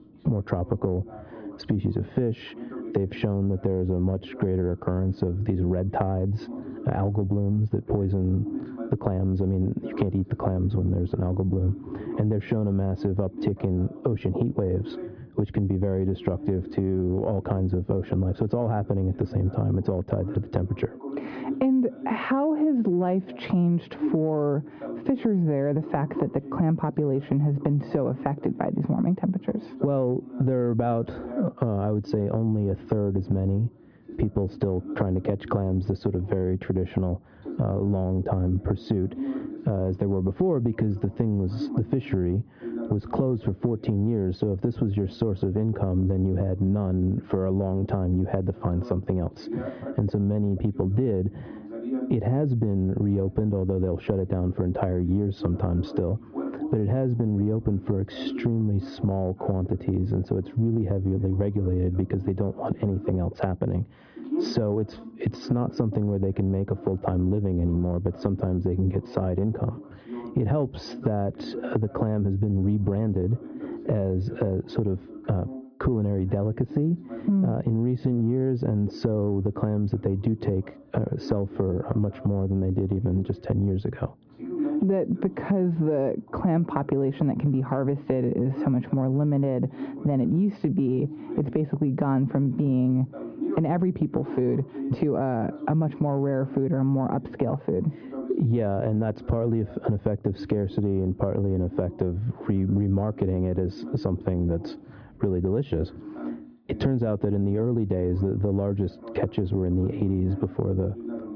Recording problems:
squashed, flat; heavily, background pumping
high frequencies cut off; noticeable; nothing above 5.5 kHz
muffled; very slightly; fading above 1 kHz
voice in the background; noticeable; throughout; 15 dB below the speech

